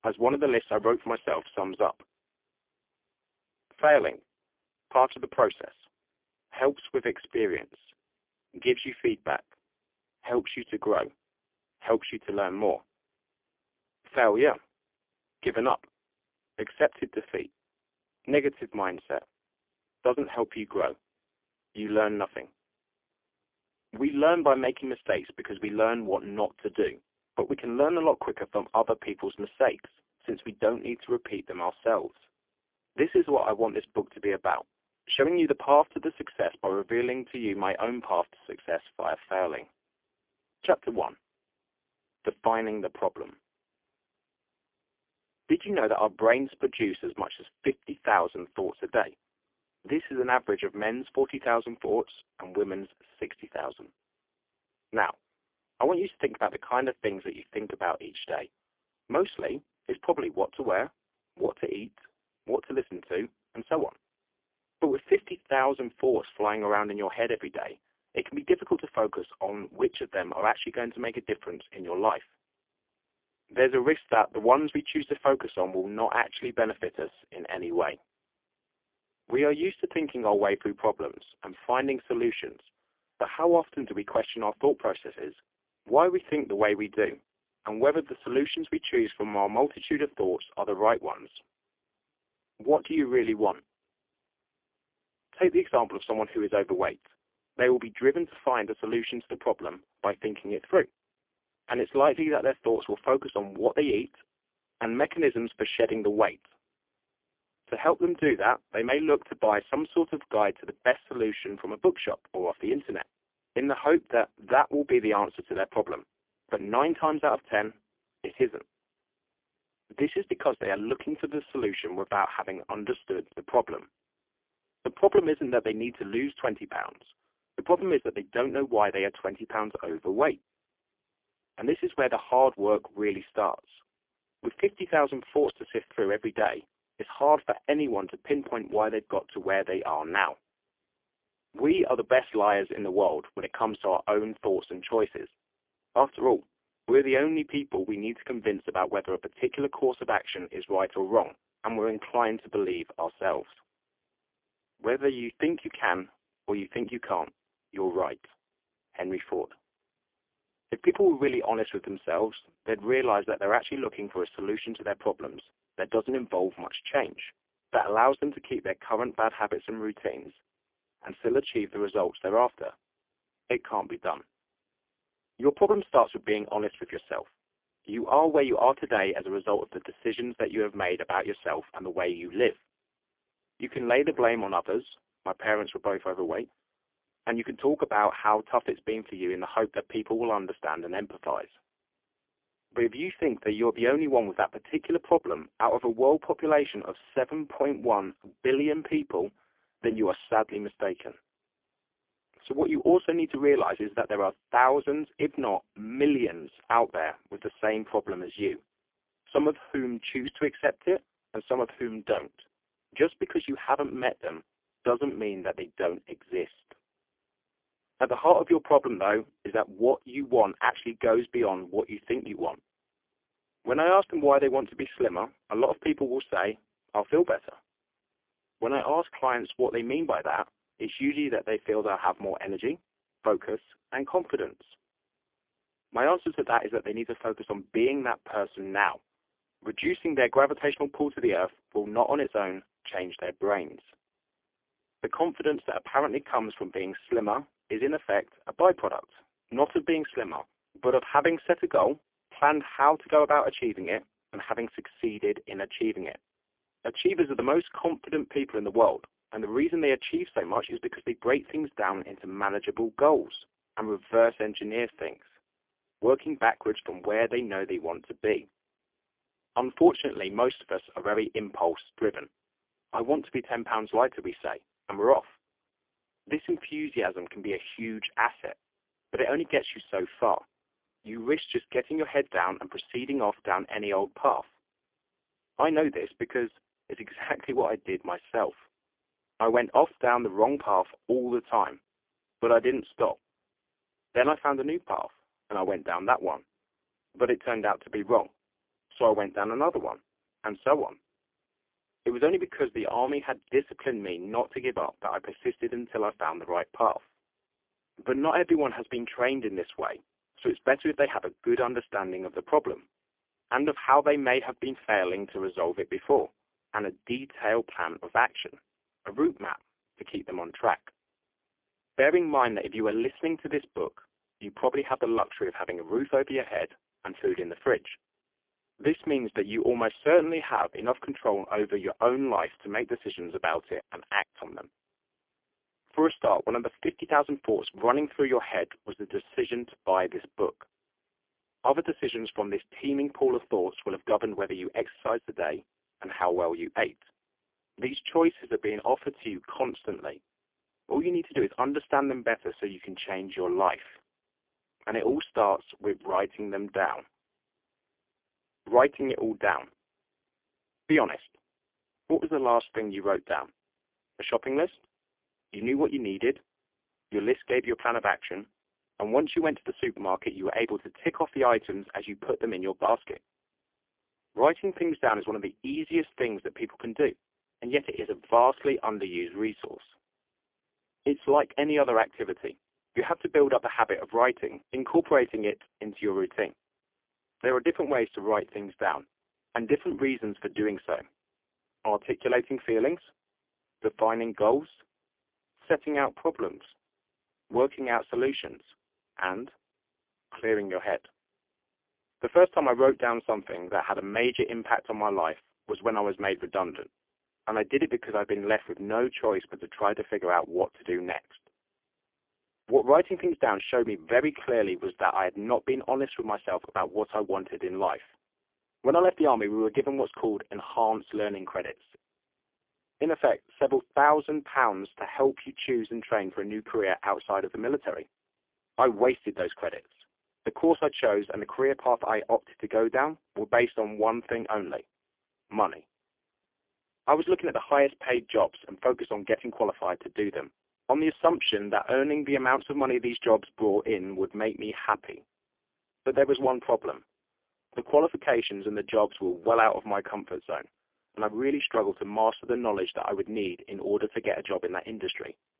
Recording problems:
phone-call audio; poor line; nothing above 3.5 kHz

